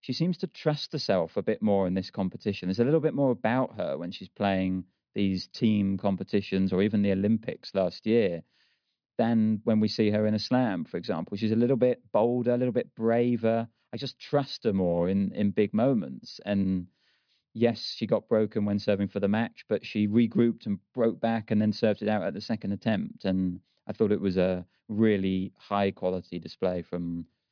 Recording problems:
high frequencies cut off; noticeable; nothing above 5.5 kHz

